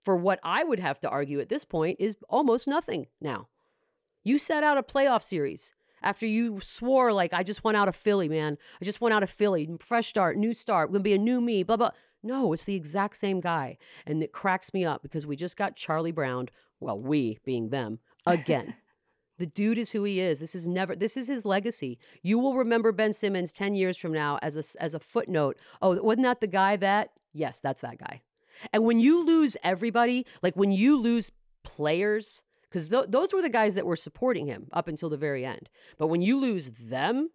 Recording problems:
high frequencies cut off; severe; nothing above 4 kHz

